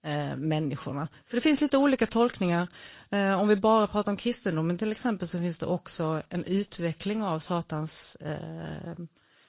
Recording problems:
high frequencies cut off; severe; nothing above 4 kHz
garbled, watery; slightly

